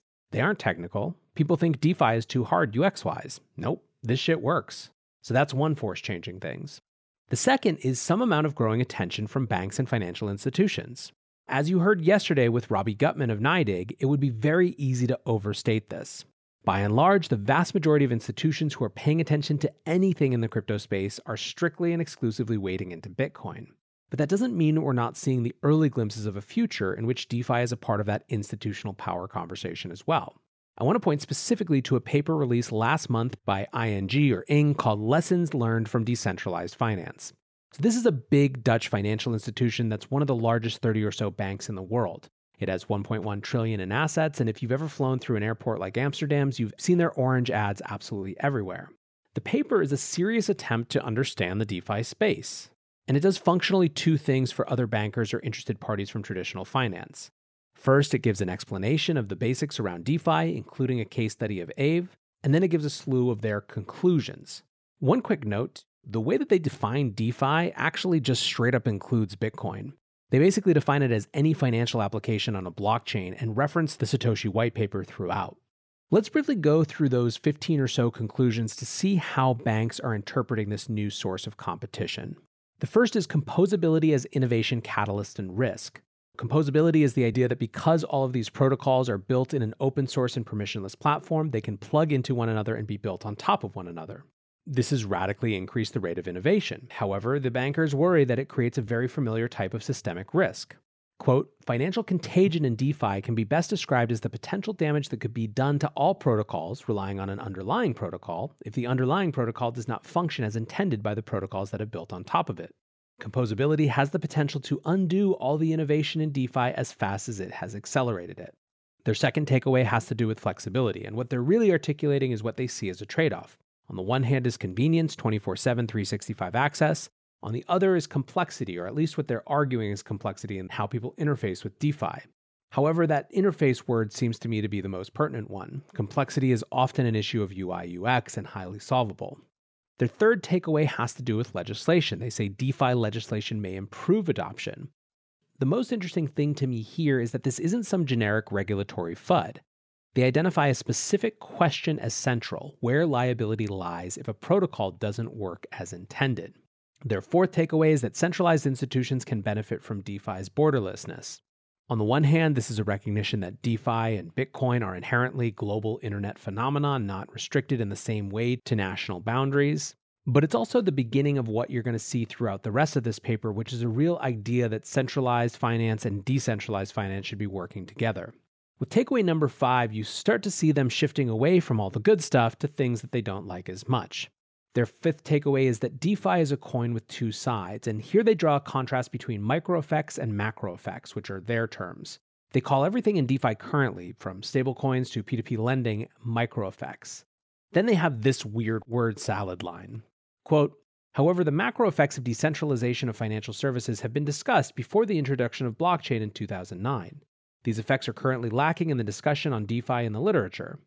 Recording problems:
high frequencies cut off; noticeable; nothing above 8 kHz

